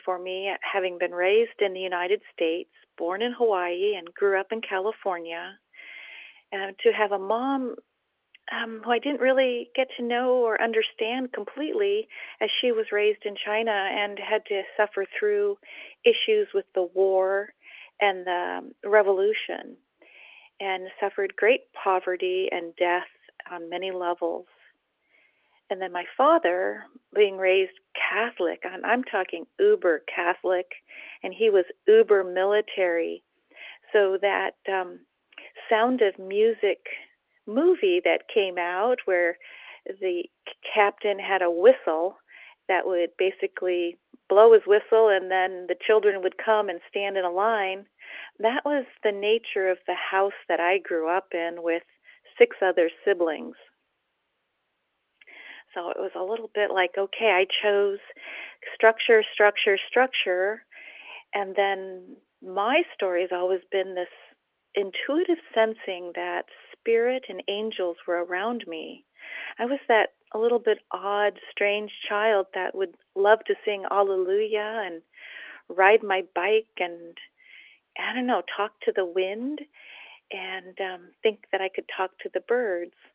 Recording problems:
phone-call audio; nothing above 3.5 kHz

